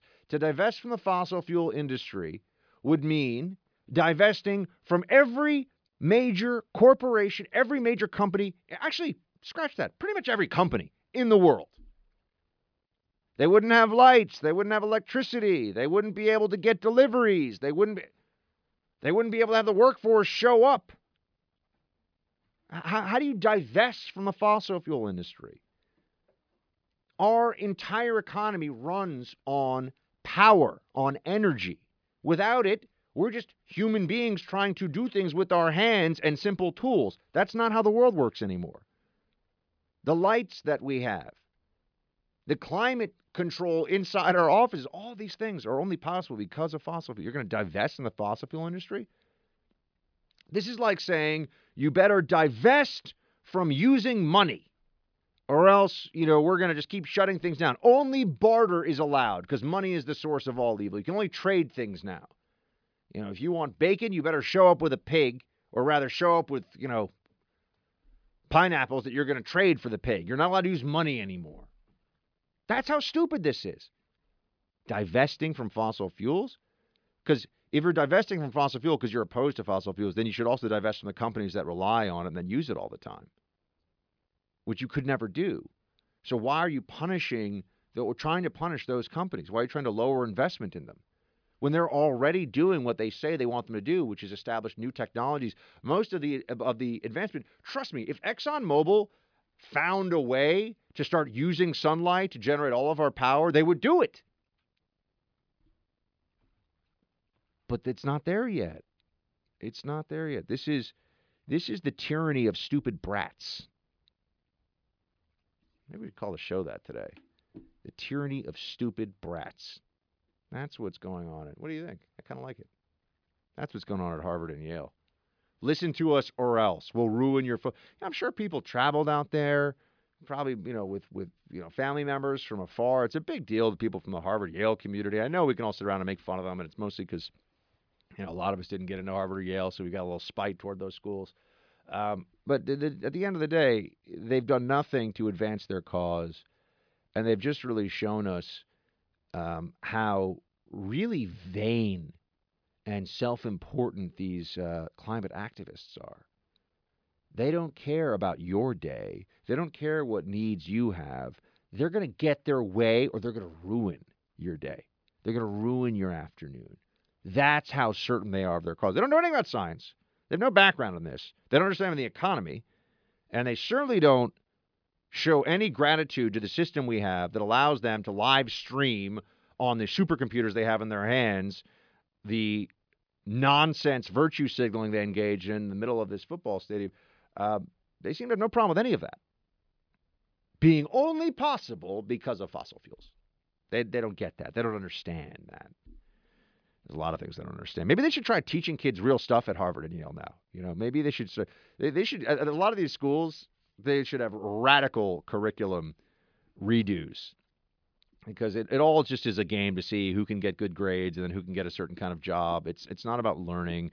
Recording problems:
high frequencies cut off; noticeable; nothing above 5.5 kHz

